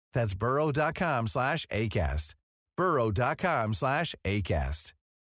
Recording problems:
high frequencies cut off; severe; nothing above 4 kHz

